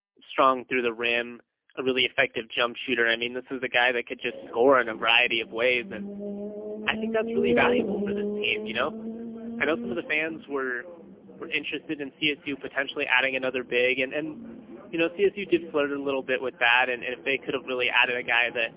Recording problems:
phone-call audio; poor line; nothing above 3 kHz
traffic noise; noticeable; from 4.5 s on; 10 dB below the speech

